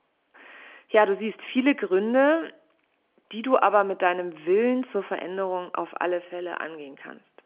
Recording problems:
phone-call audio

